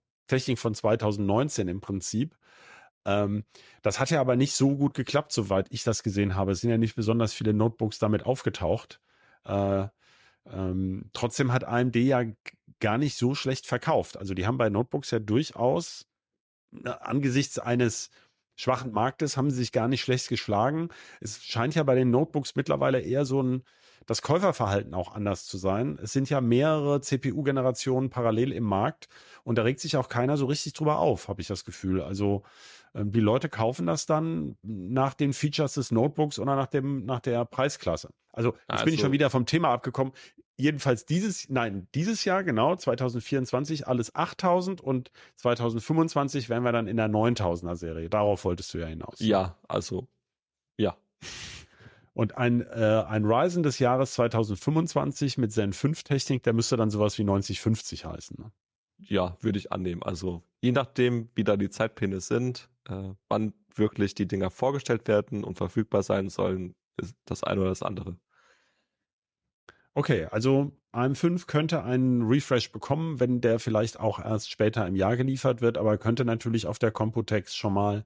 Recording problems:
high frequencies cut off; noticeable; nothing above 8 kHz

